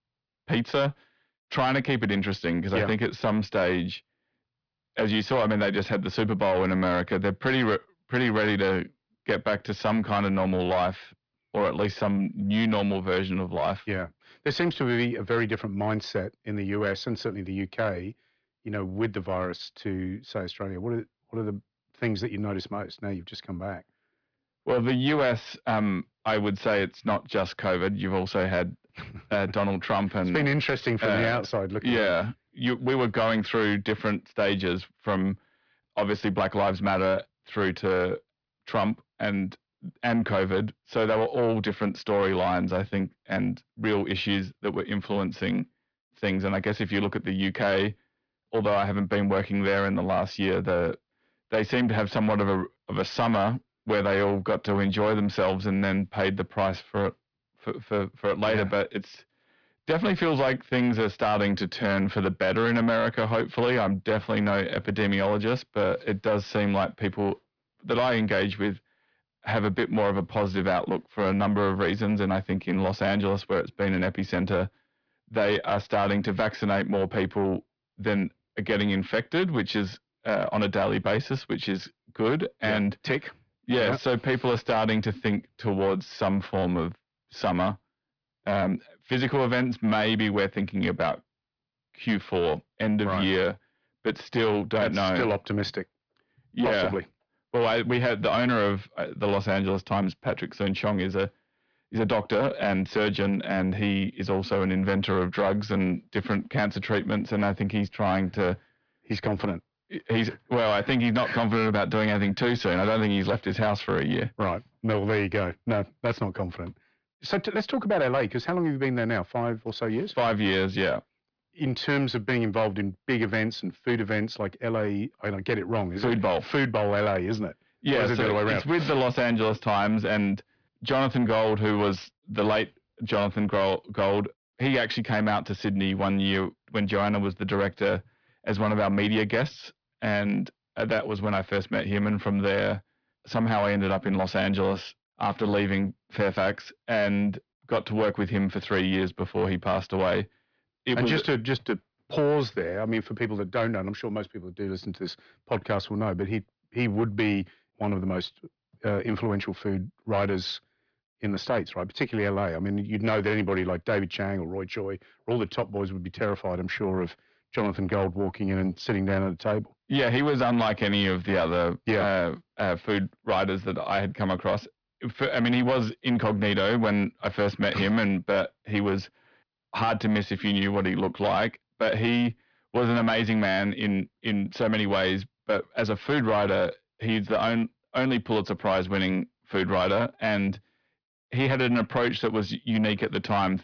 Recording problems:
high frequencies cut off; noticeable; nothing above 5.5 kHz
distortion; slight; 10 dB below the speech

